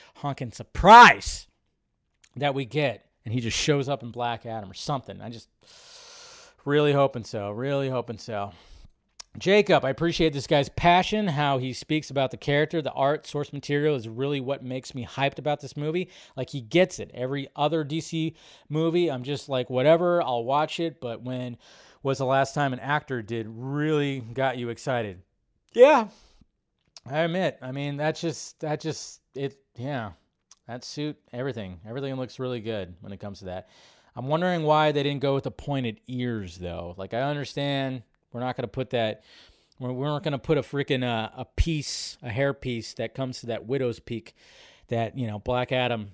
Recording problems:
high frequencies cut off; noticeable; nothing above 8 kHz

